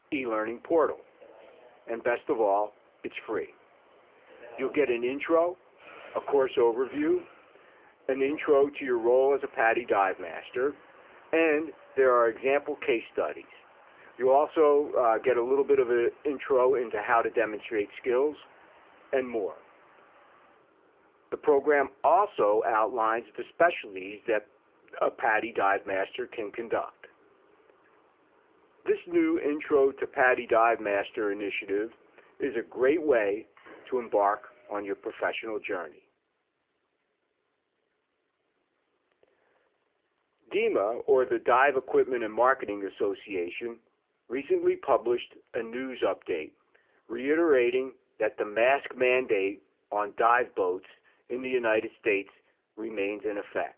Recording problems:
phone-call audio
traffic noise; faint; until 35 s; 30 dB below the speech

